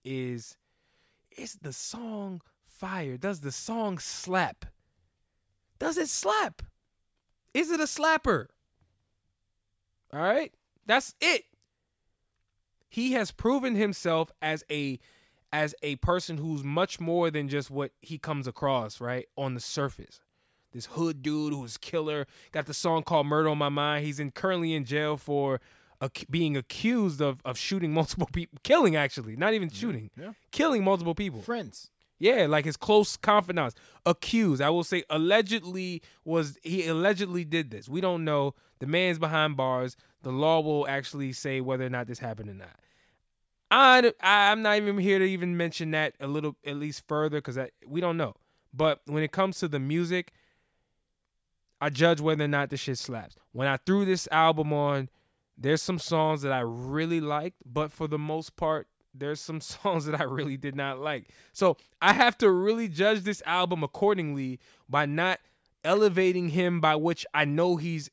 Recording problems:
high frequencies cut off; noticeable; nothing above 8 kHz

